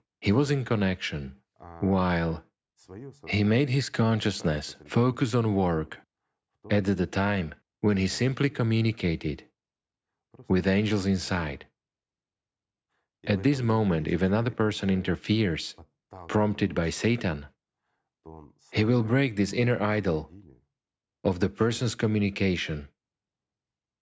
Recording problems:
high frequencies cut off; noticeable; nothing above 8 kHz

